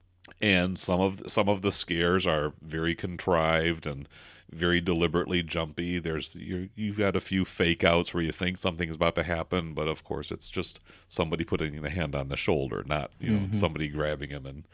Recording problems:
high frequencies cut off; severe; nothing above 4 kHz

